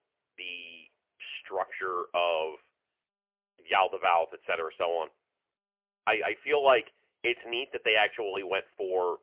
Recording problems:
phone-call audio; poor line; nothing above 3 kHz

